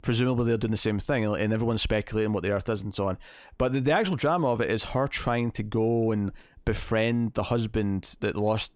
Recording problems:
high frequencies cut off; severe; nothing above 4 kHz

